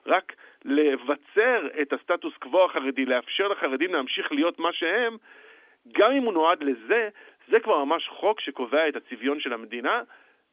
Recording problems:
phone-call audio; nothing above 3.5 kHz

